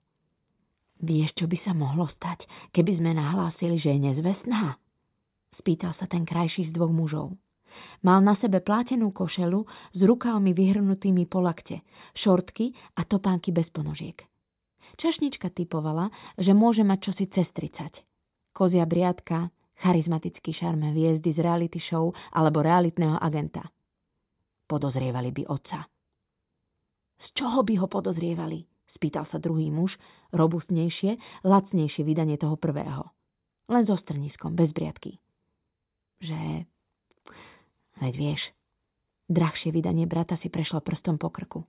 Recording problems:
high frequencies cut off; severe; nothing above 4 kHz

